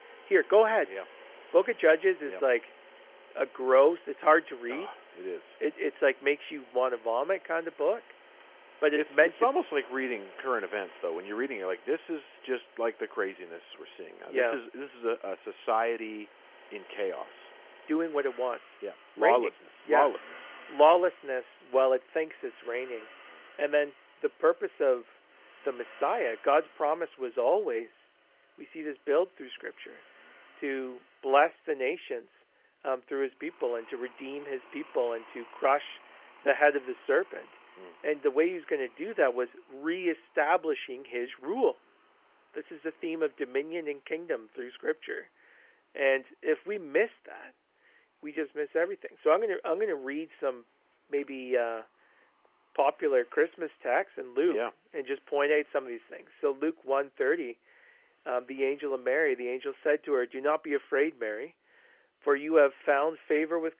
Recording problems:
phone-call audio
traffic noise; faint; throughout; 25 dB below the speech

